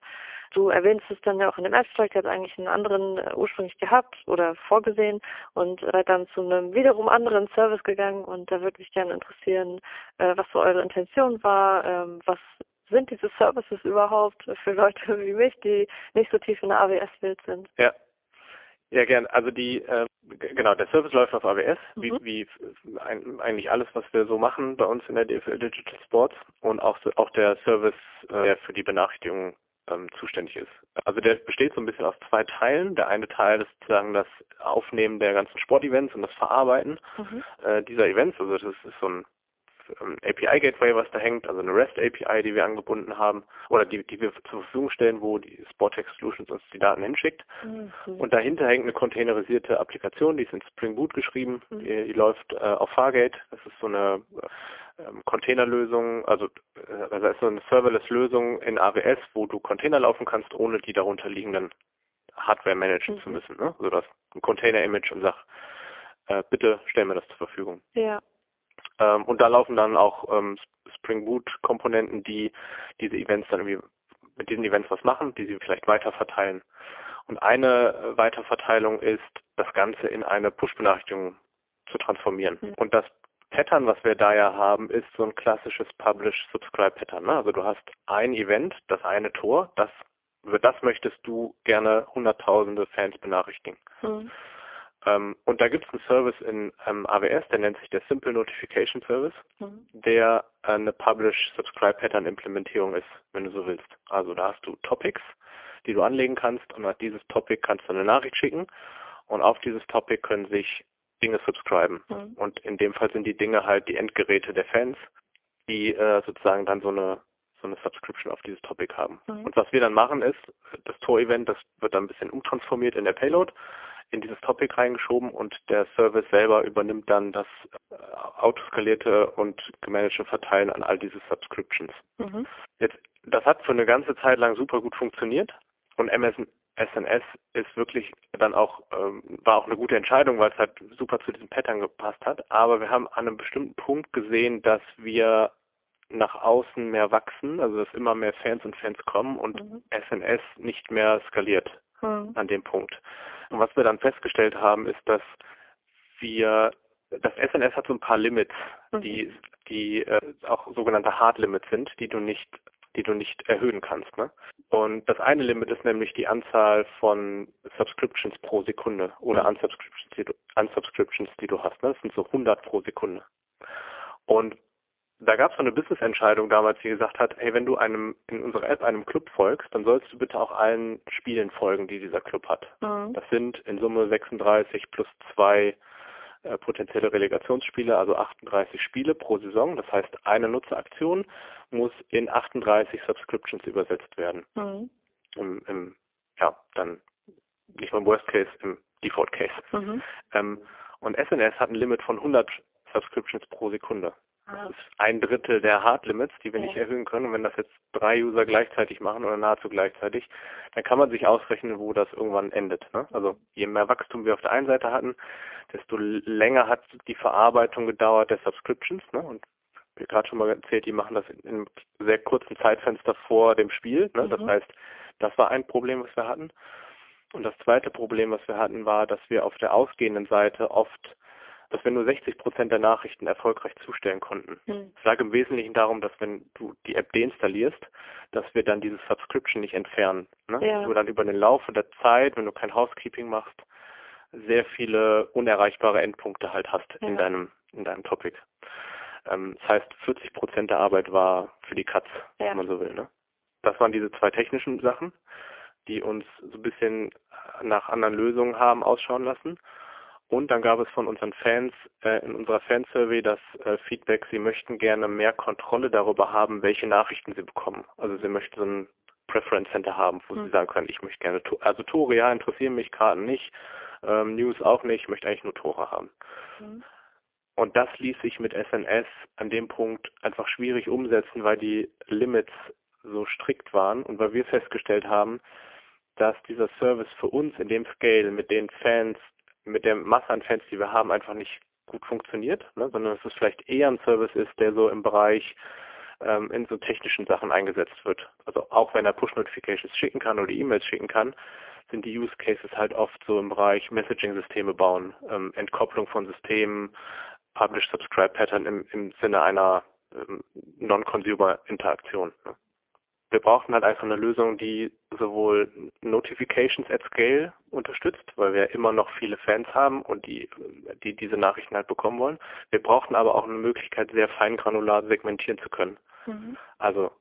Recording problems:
phone-call audio; poor line; nothing above 3.5 kHz

